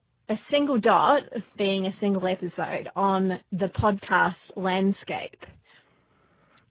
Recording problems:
garbled, watery; badly
high frequencies cut off; slight; nothing above 4 kHz

